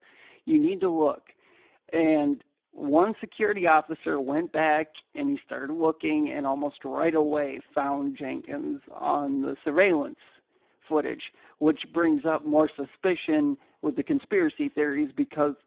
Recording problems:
phone-call audio; poor line

